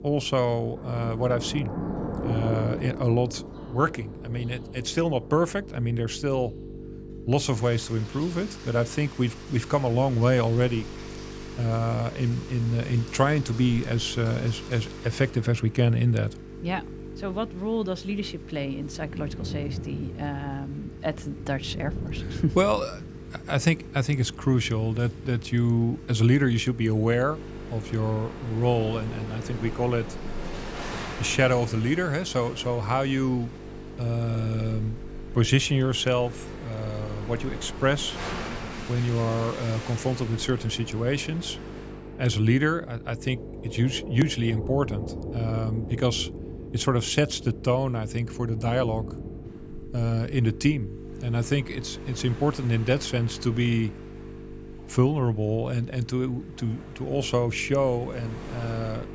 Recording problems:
high frequencies cut off; noticeable; nothing above 8 kHz
electrical hum; noticeable; throughout; 50 Hz, 15 dB below the speech
rain or running water; noticeable; throughout; 15 dB below the speech

